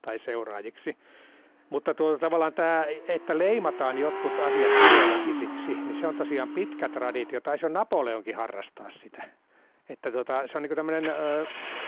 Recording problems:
phone-call audio
traffic noise; very loud; throughout; 4 dB above the speech

